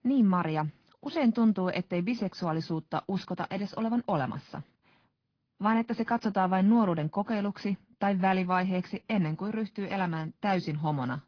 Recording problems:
high frequencies cut off; noticeable; nothing above 5 kHz
garbled, watery; slightly

